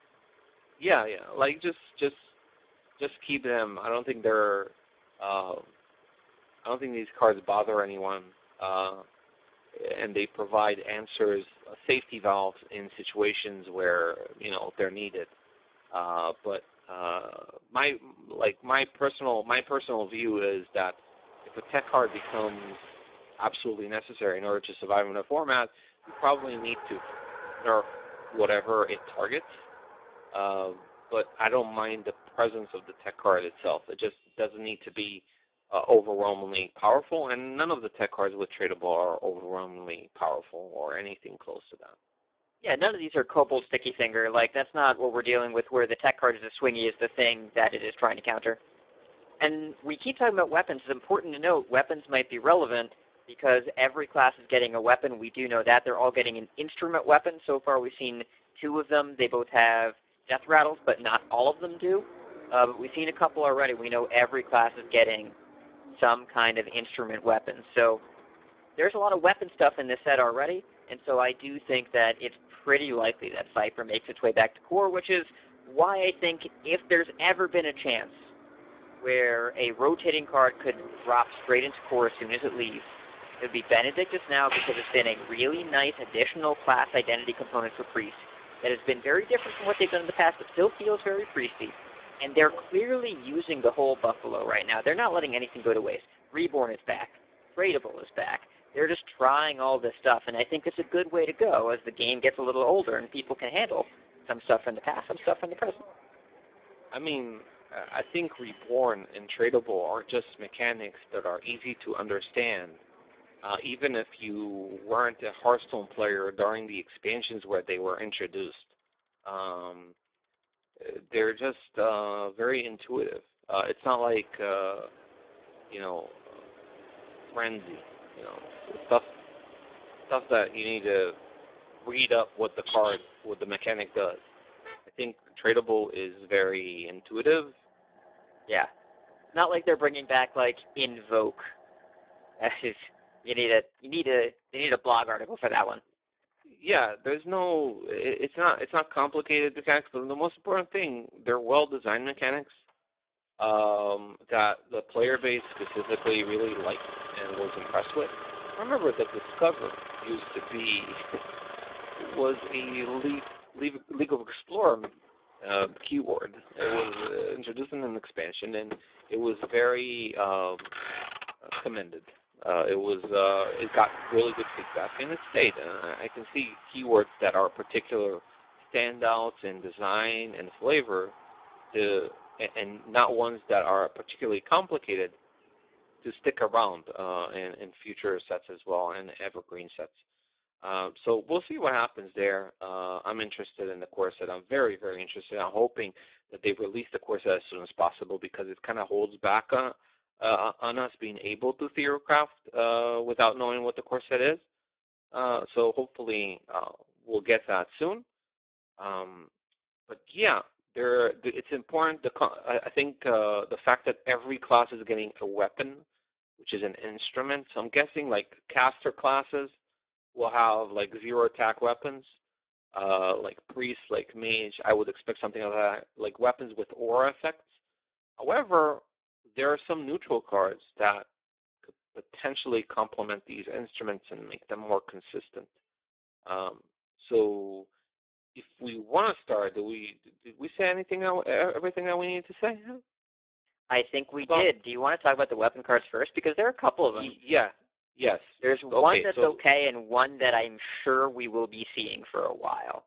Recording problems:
phone-call audio; poor line
traffic noise; noticeable; until 3:07; 15 dB below the speech

